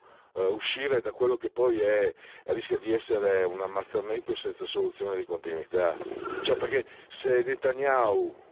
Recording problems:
phone-call audio; poor line; nothing above 3.5 kHz
traffic noise; noticeable; throughout; 15 dB below the speech

